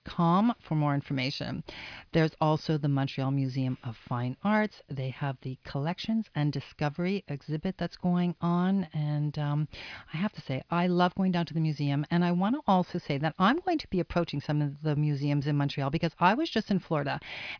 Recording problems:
high frequencies cut off; noticeable; nothing above 5.5 kHz
hiss; very faint; throughout; 45 dB below the speech

